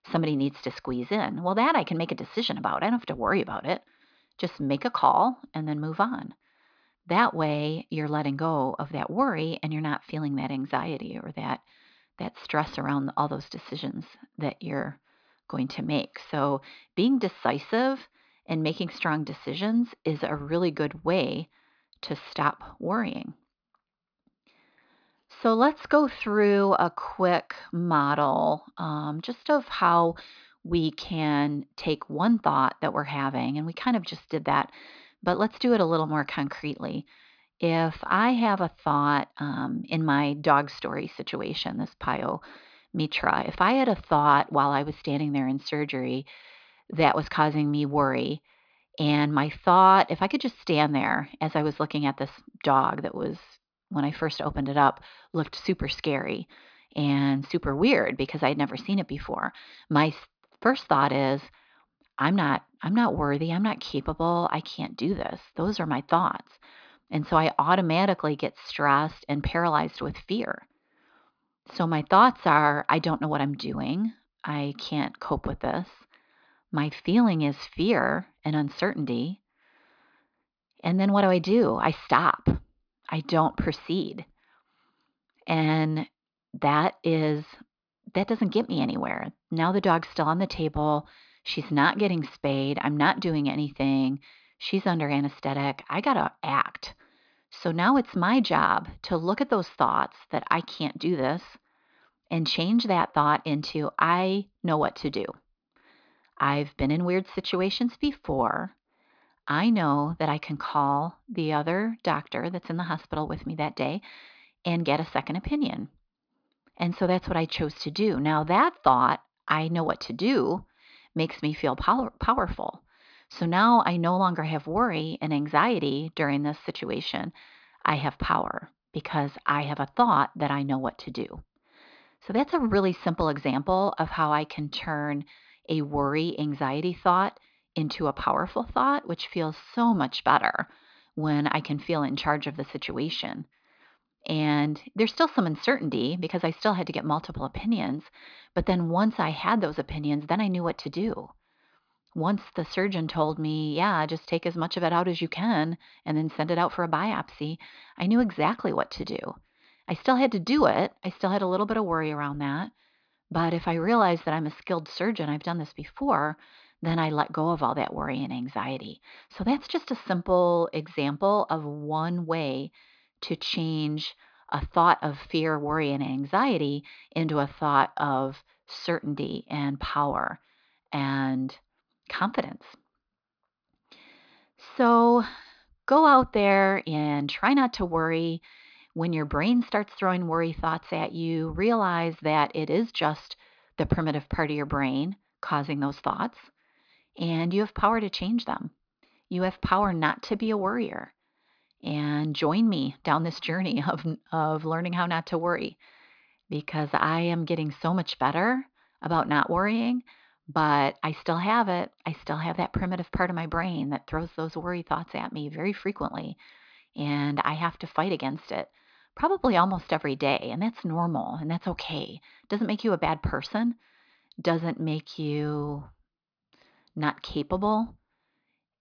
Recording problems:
high frequencies cut off; noticeable; nothing above 5.5 kHz

